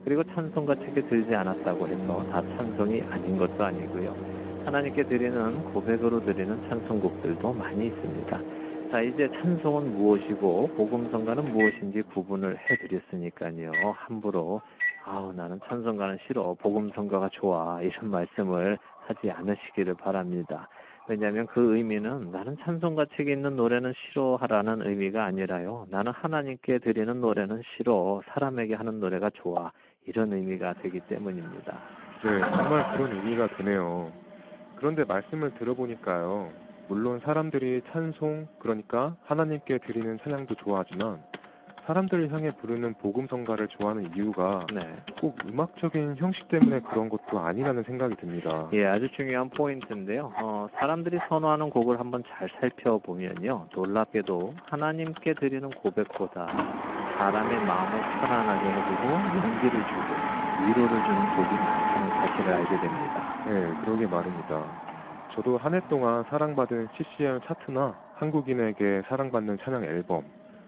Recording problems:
phone-call audio
household noises; loud; throughout; 3 dB below the speech

